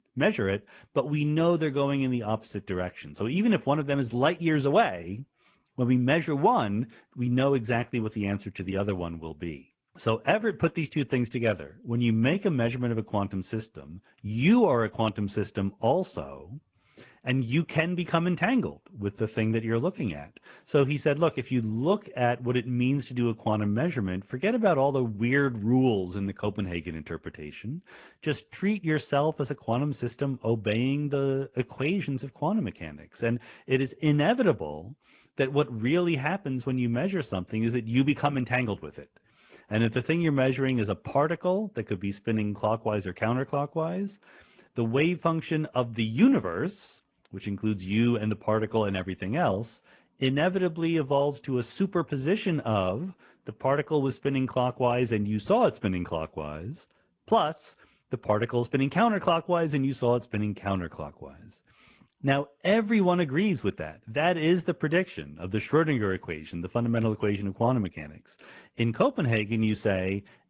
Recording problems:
high frequencies cut off; severe; nothing above 4 kHz
garbled, watery; slightly

